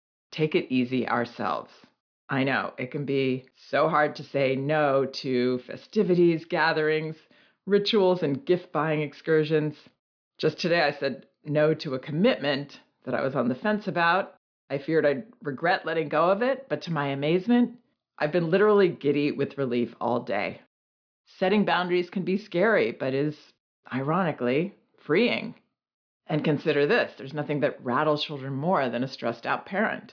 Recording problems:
high frequencies cut off; noticeable; nothing above 5.5 kHz

